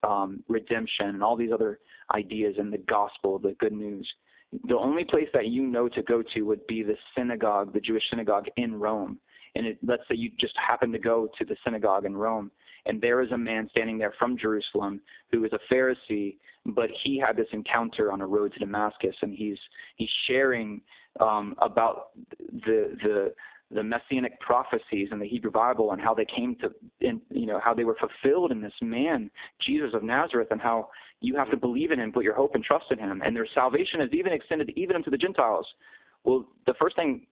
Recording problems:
phone-call audio; poor line
squashed, flat; somewhat

